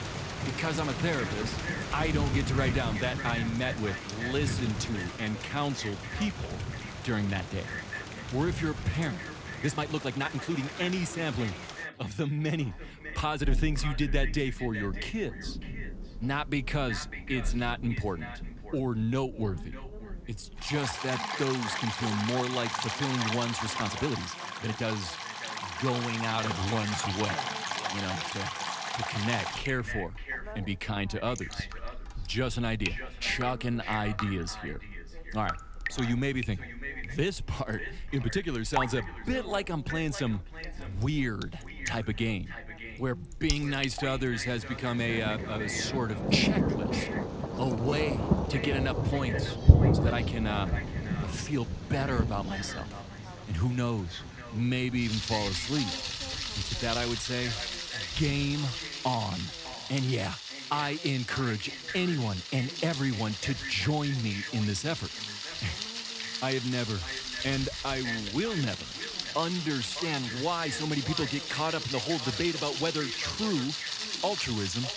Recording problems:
echo of what is said; strong; throughout; 600 ms later, 10 dB below the speech
high frequencies cut off; noticeable; nothing above 8 kHz
rain or running water; loud; throughout; 2 dB below the speech
voice in the background; faint; throughout; 20 dB below the speech
uneven, jittery; strongly; from 5 s to 1:12

